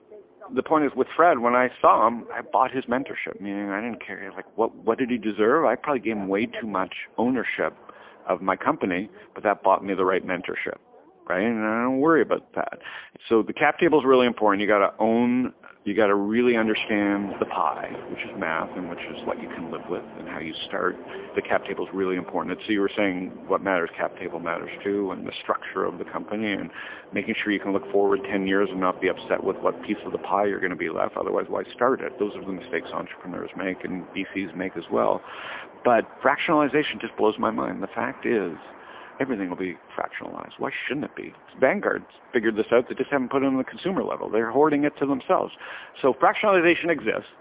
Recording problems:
phone-call audio; poor line; nothing above 3.5 kHz
traffic noise; noticeable; throughout; 20 dB below the speech

